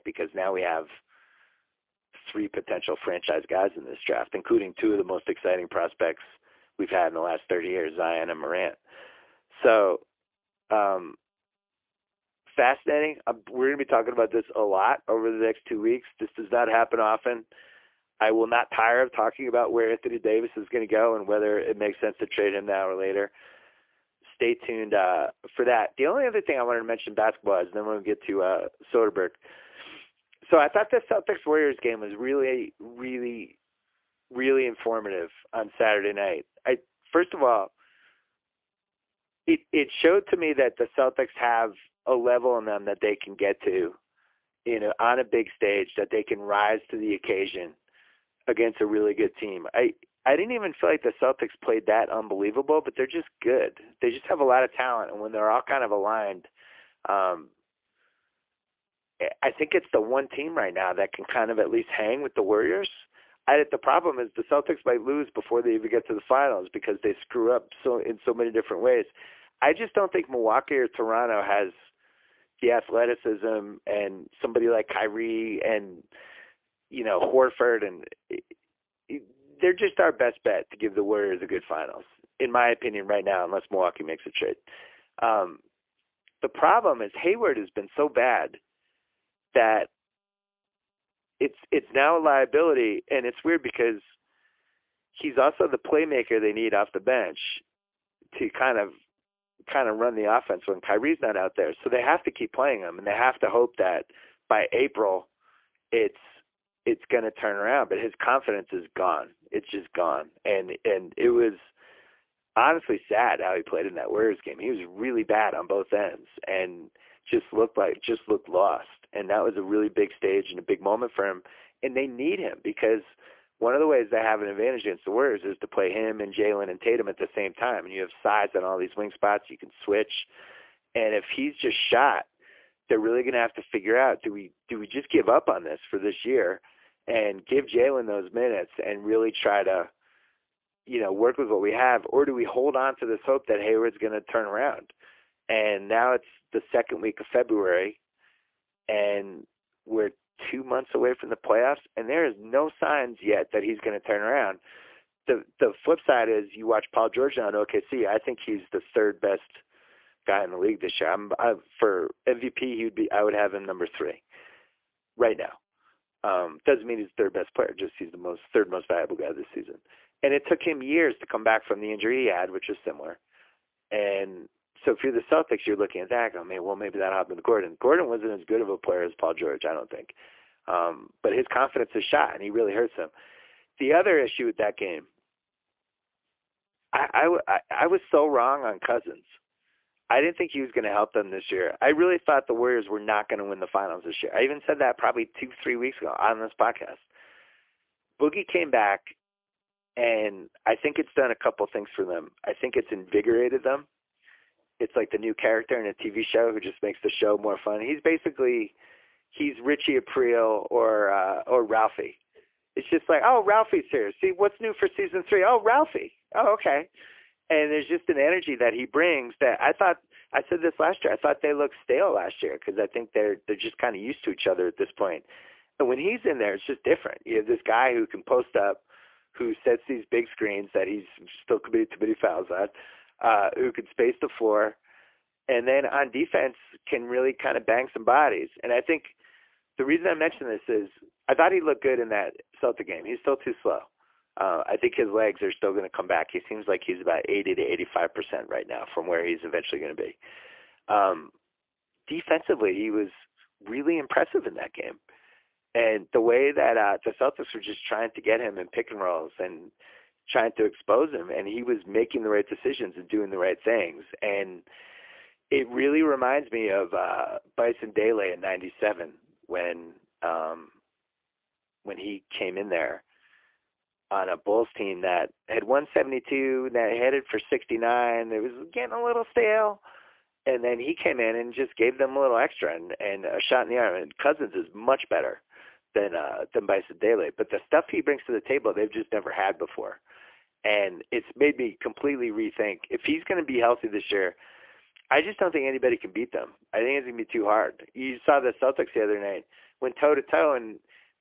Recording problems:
phone-call audio; poor line; nothing above 3.5 kHz

